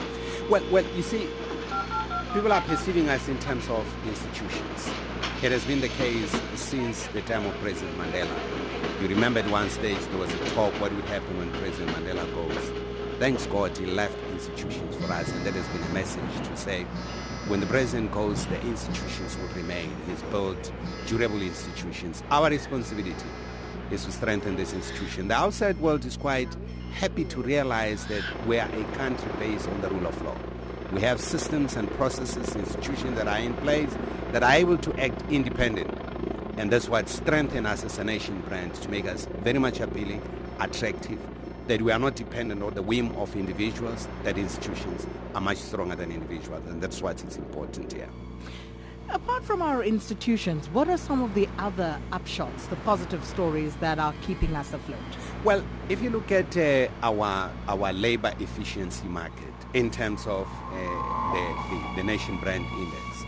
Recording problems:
high frequencies cut off; noticeable; nothing above 8 kHz
train or aircraft noise; loud; throughout; 8 dB below the speech
alarms or sirens; noticeable; throughout; 10 dB below the speech
electrical hum; faint; throughout; 60 Hz, 20 dB below the speech

